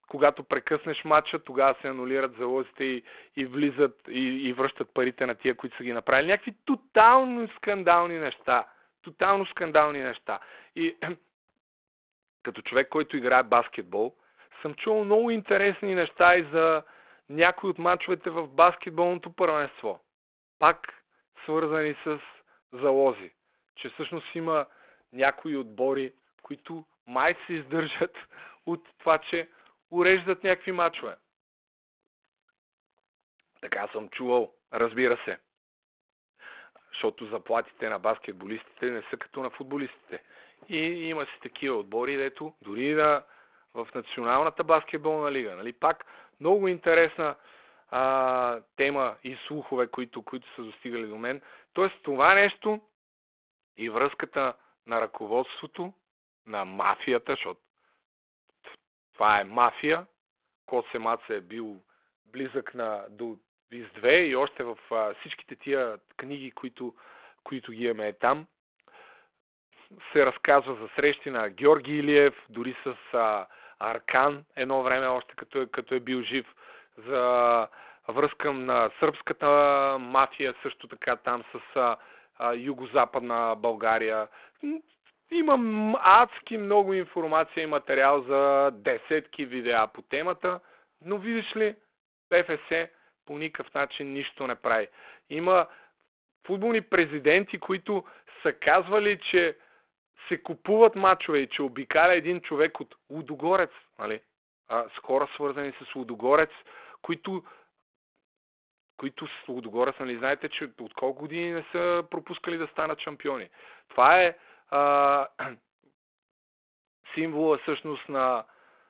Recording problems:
phone-call audio; nothing above 3.5 kHz

